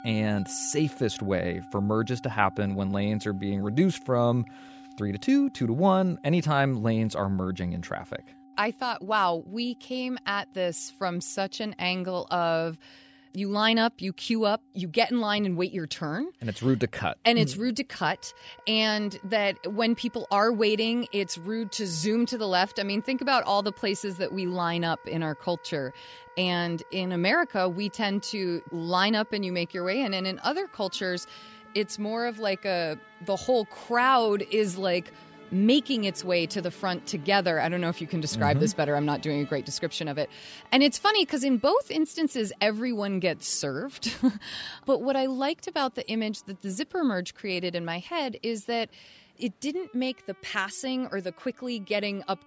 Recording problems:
high frequencies cut off; noticeable; nothing above 8 kHz
background music; faint; throughout; 20 dB below the speech

